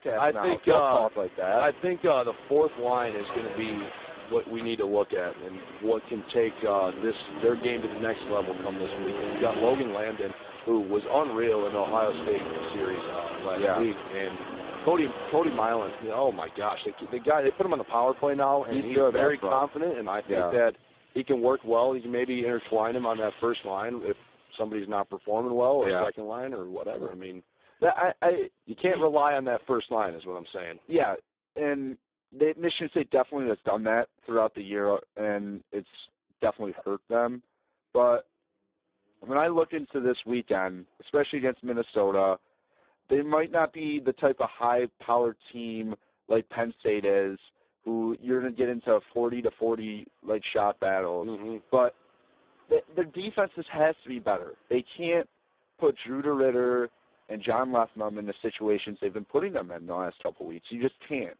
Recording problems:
phone-call audio; poor line
traffic noise; noticeable; throughout; 10 dB below the speech

